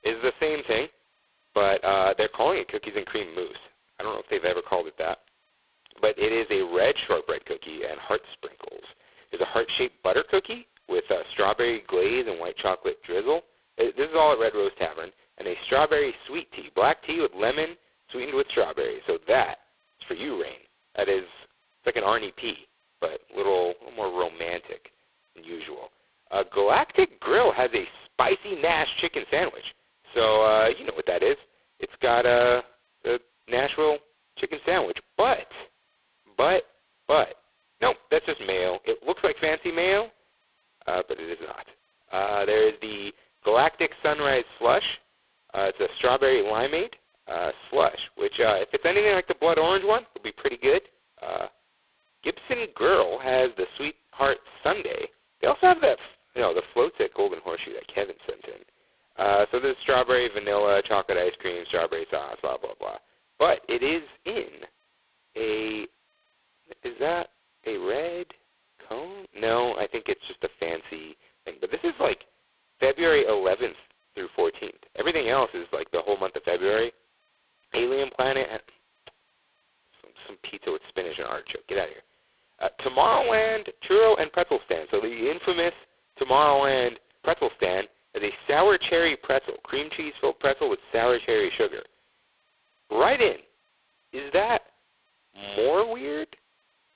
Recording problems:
phone-call audio; poor line; nothing above 4 kHz

